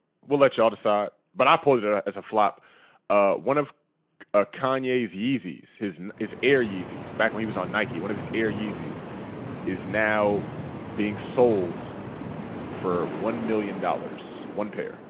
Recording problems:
phone-call audio
wind in the background; noticeable; from 6.5 s on; 10 dB below the speech

